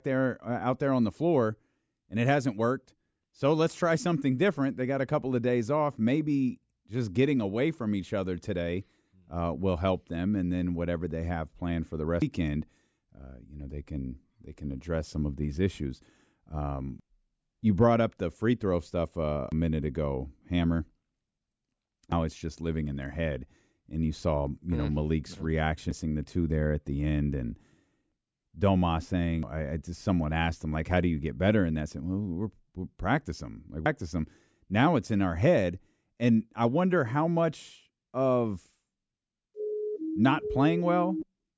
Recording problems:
high frequencies cut off; noticeable; nothing above 8 kHz
siren; noticeable; from 40 s on; peak 4 dB below the speech

